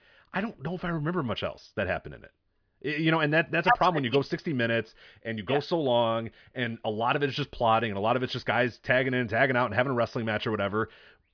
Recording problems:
high frequencies cut off; noticeable; nothing above 5.5 kHz

